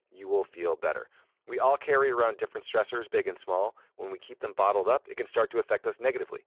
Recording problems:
phone-call audio

